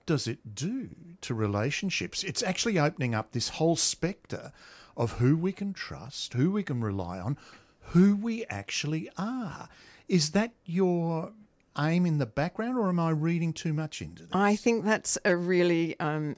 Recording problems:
high frequencies cut off; noticeable; nothing above 8 kHz

